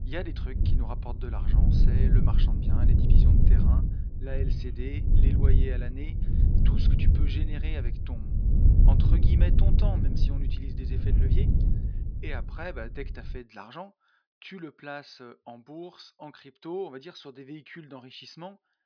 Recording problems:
high frequencies cut off; noticeable; nothing above 5.5 kHz
wind noise on the microphone; heavy; until 13 s; 1 dB above the speech

